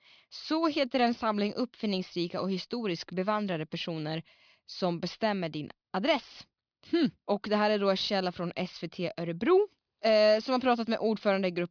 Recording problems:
high frequencies cut off; noticeable; nothing above 5.5 kHz

